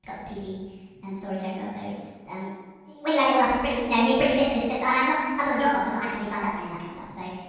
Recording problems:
room echo; strong; dies away in 1.2 s
off-mic speech; far
high frequencies cut off; severe; nothing above 4 kHz
wrong speed and pitch; too fast and too high; 1.5 times normal speed

